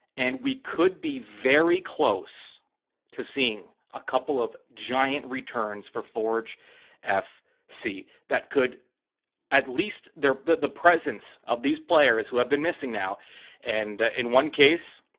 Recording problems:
phone-call audio; poor line; nothing above 3.5 kHz

